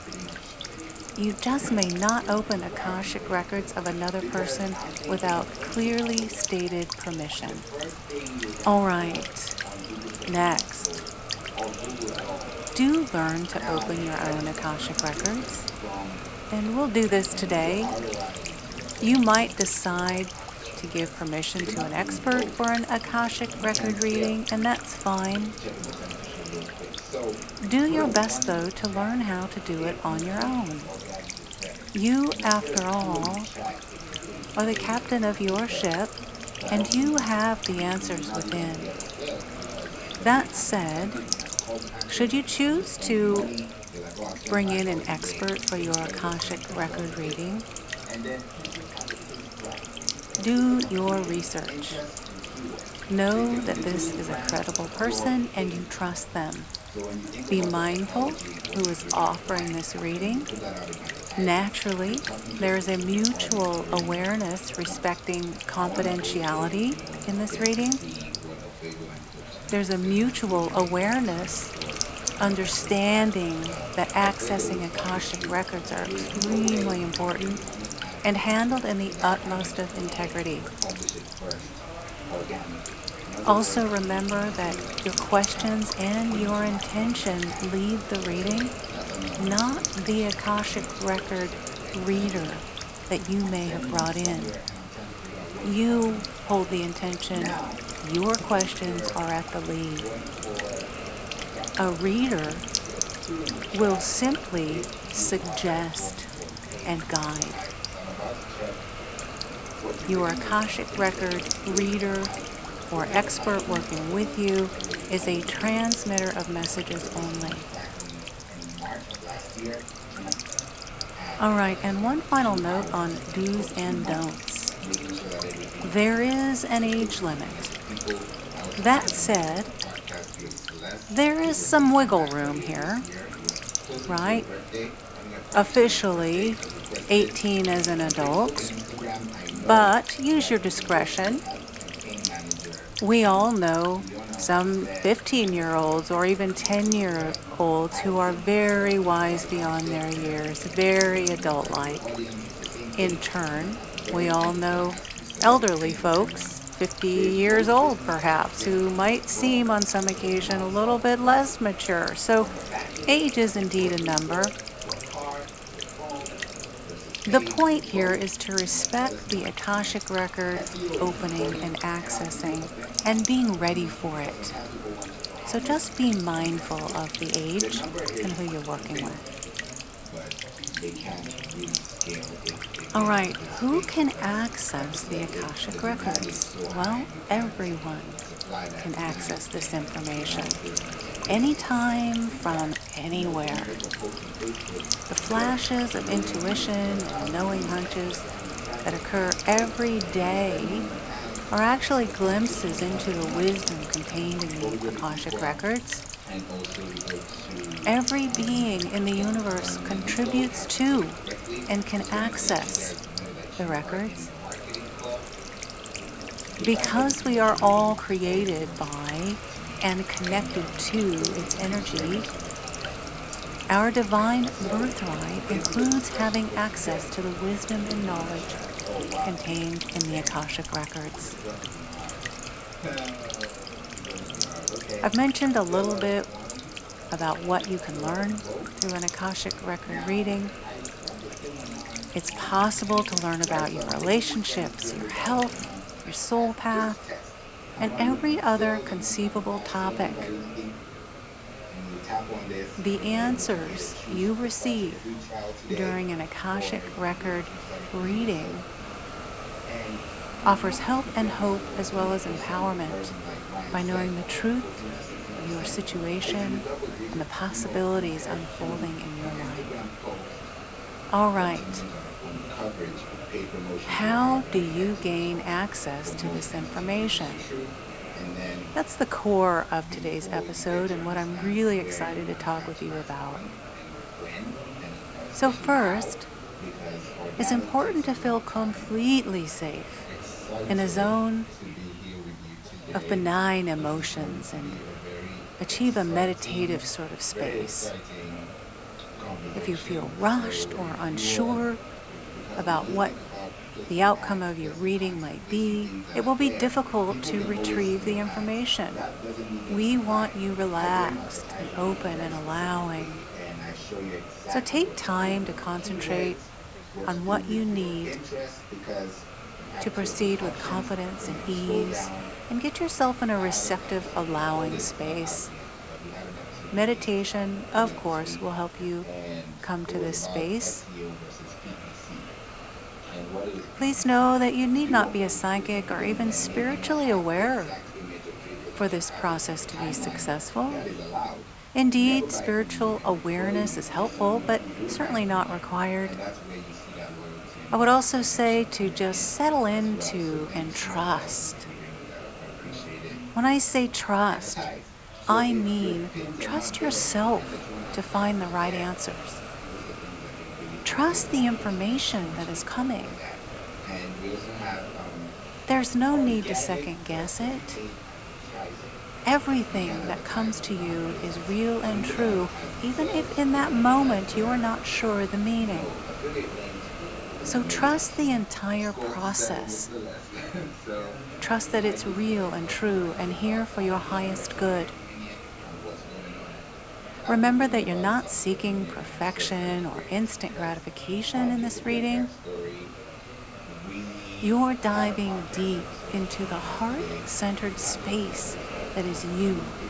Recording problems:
high frequencies cut off; noticeable; nothing above 8 kHz
electrical hum; loud; until 4:06; 50 Hz, 8 dB below the speech
background chatter; noticeable; throughout; 3 voices, 10 dB below the speech
hiss; noticeable; throughout; 15 dB below the speech

